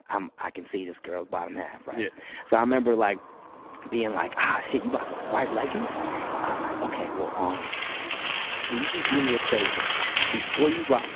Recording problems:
phone-call audio; poor line
traffic noise; loud; throughout; as loud as the speech

